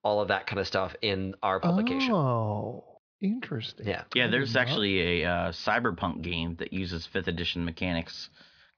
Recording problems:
high frequencies cut off; noticeable; nothing above 5.5 kHz

